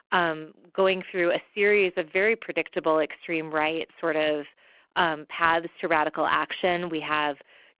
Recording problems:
phone-call audio

